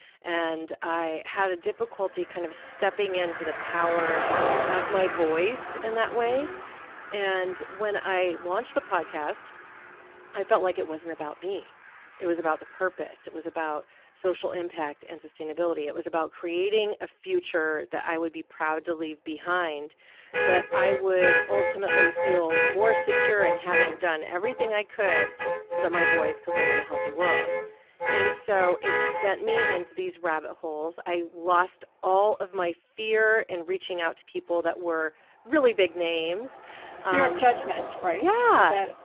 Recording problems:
phone-call audio; poor line
traffic noise; very loud; throughout; 1 dB above the speech

